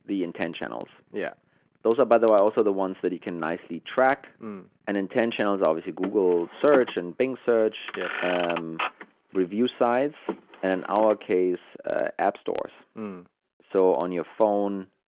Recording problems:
phone-call audio
traffic noise; loud; until 11 s; 9 dB below the speech

